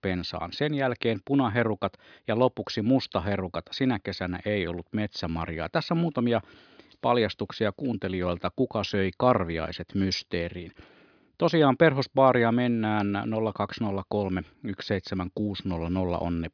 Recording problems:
high frequencies cut off; noticeable; nothing above 5.5 kHz

